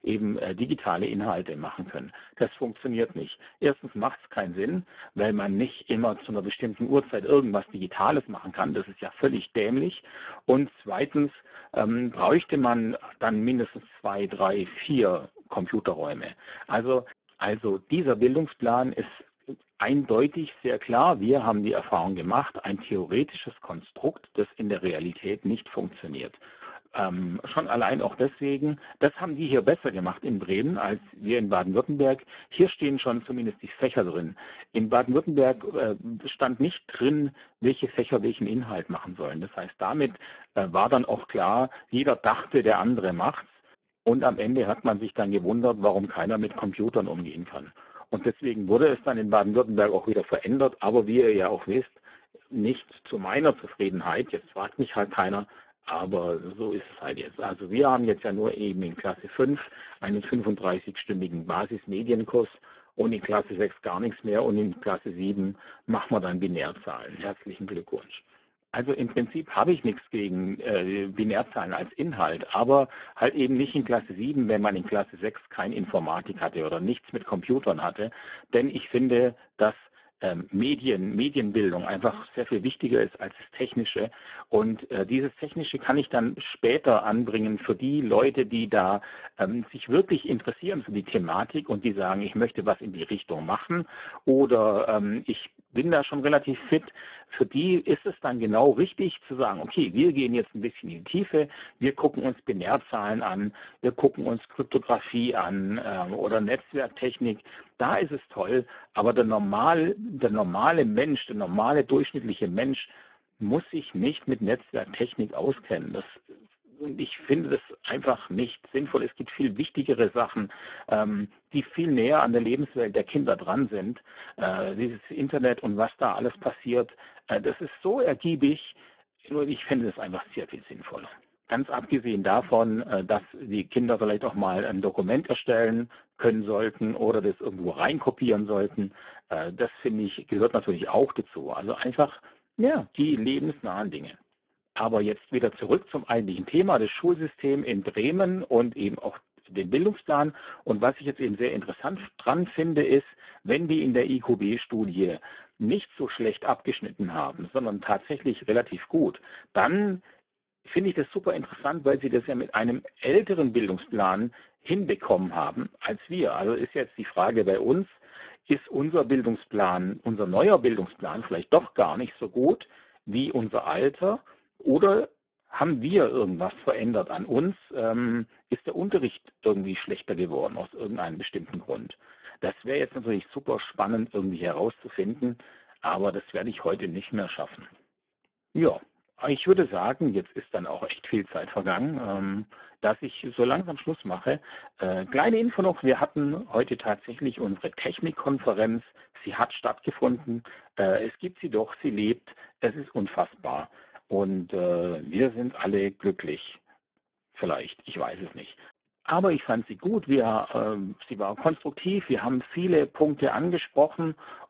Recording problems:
phone-call audio; poor line

